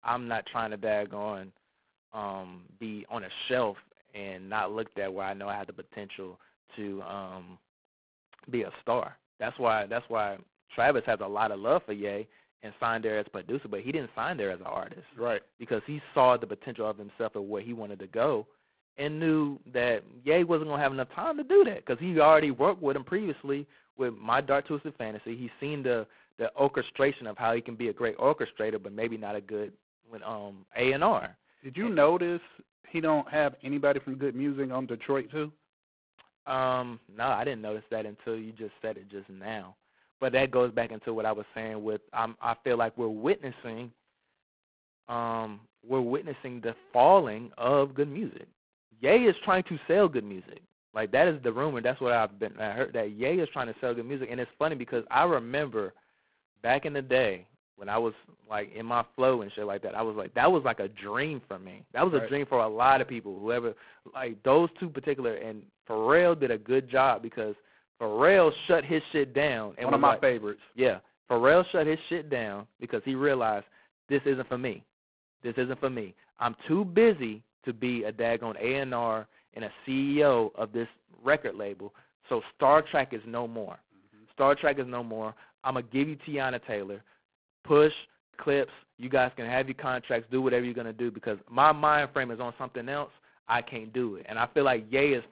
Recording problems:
phone-call audio; poor line; nothing above 4 kHz

